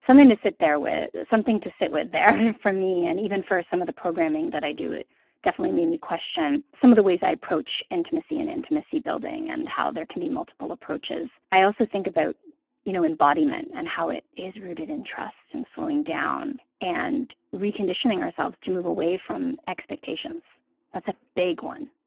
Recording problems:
phone-call audio; poor line

